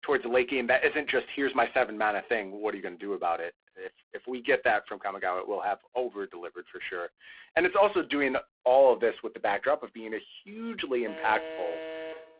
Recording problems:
phone-call audio; poor line
alarm; noticeable; from 11 s on; peak 9 dB below the speech

